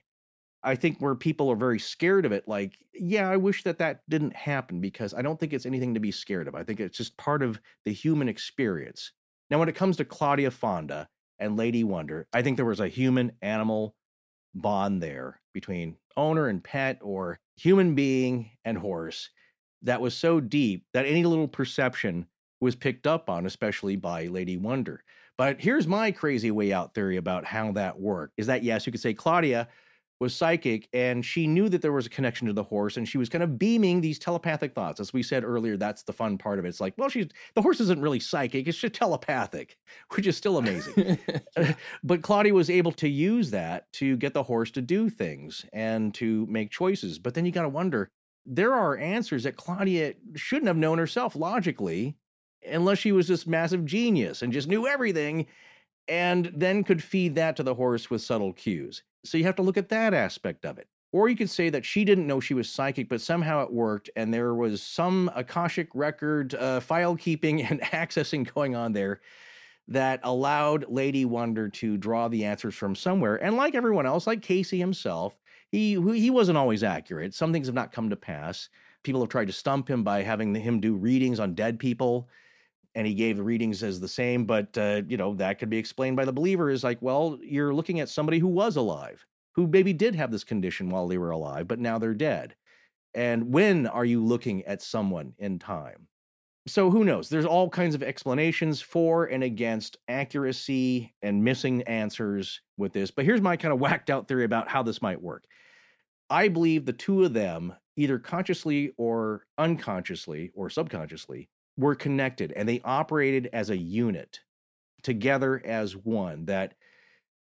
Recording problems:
high frequencies cut off; noticeable; nothing above 8 kHz

